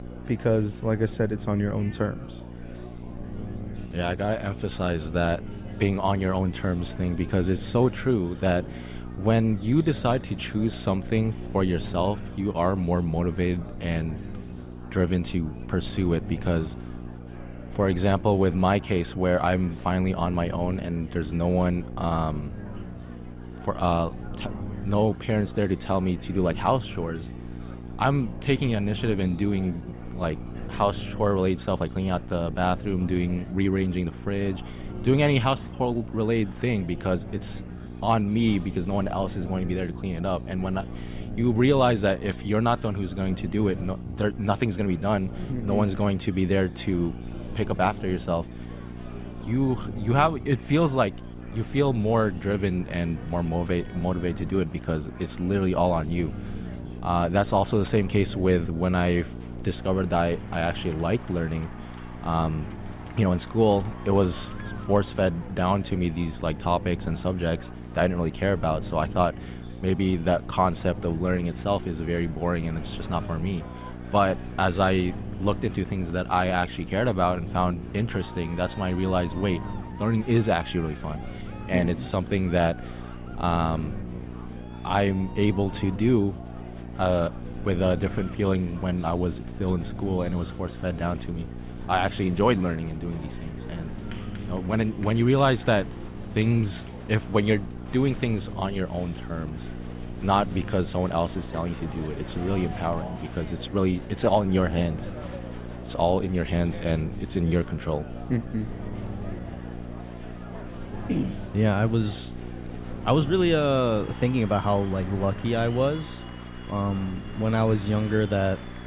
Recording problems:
high frequencies cut off; severe; nothing above 4 kHz
muffled; very slightly; fading above 3.5 kHz
electrical hum; noticeable; throughout; 60 Hz, 20 dB below the speech
murmuring crowd; noticeable; throughout; 20 dB below the speech

